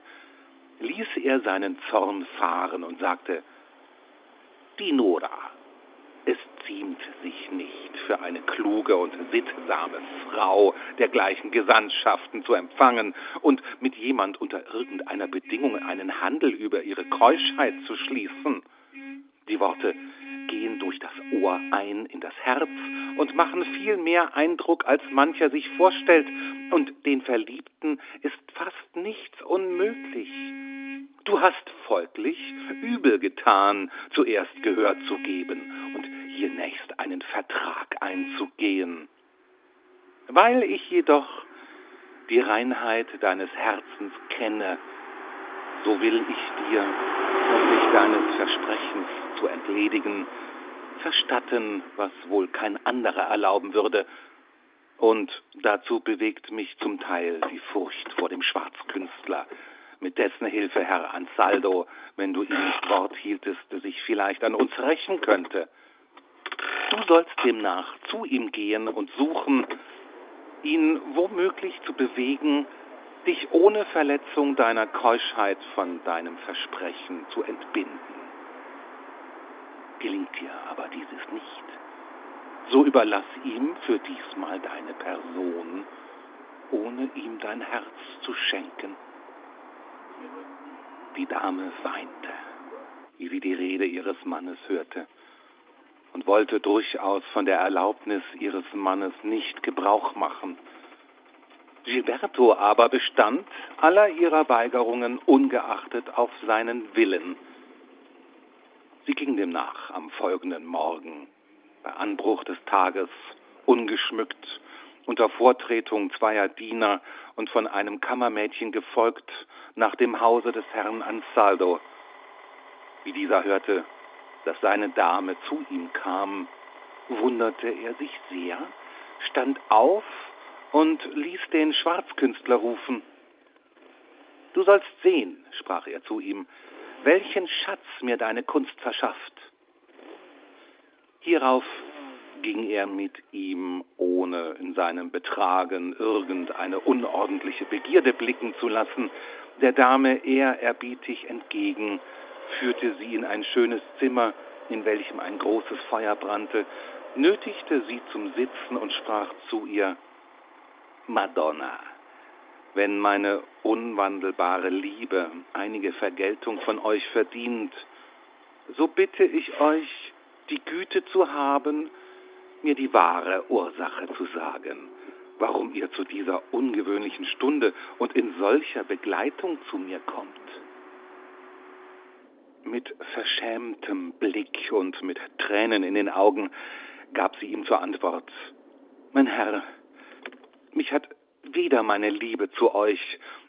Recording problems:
phone-call audio; nothing above 3 kHz
traffic noise; noticeable; throughout; 10 dB below the speech

